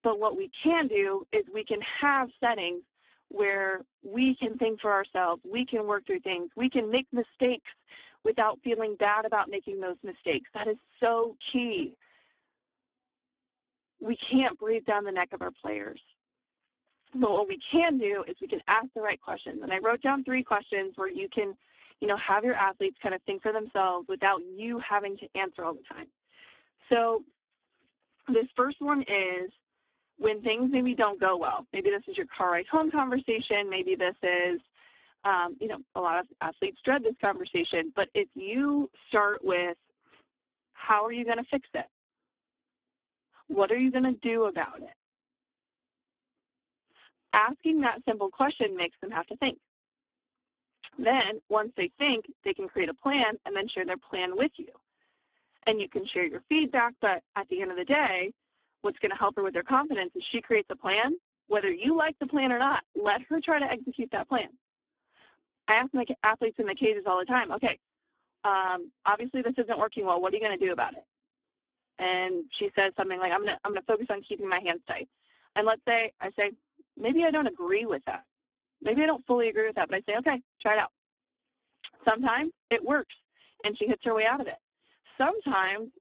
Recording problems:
phone-call audio; poor line

